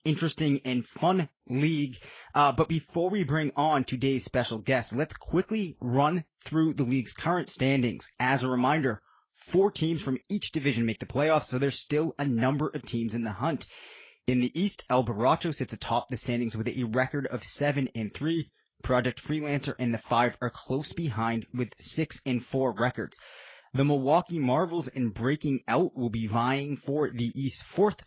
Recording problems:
high frequencies cut off; severe; nothing above 4 kHz
garbled, watery; slightly

